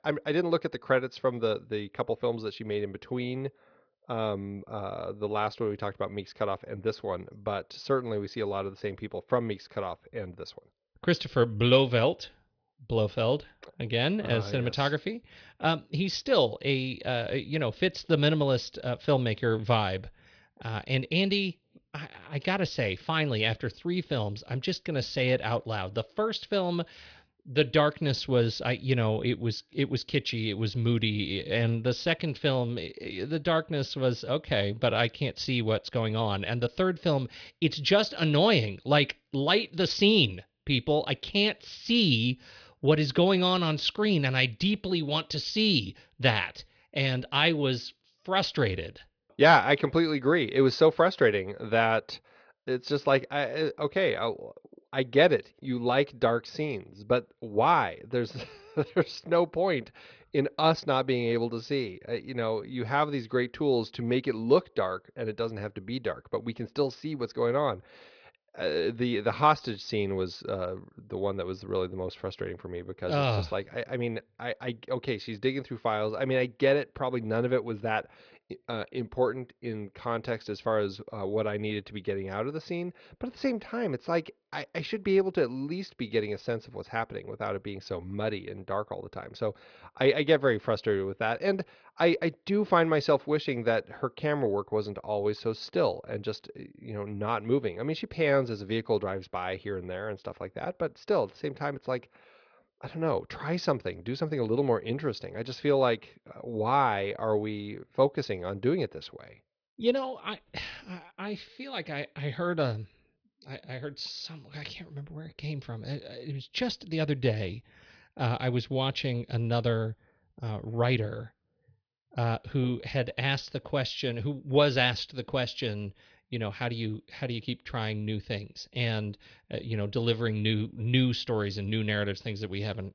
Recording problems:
garbled, watery; slightly; nothing above 5.5 kHz
high frequencies cut off; slight

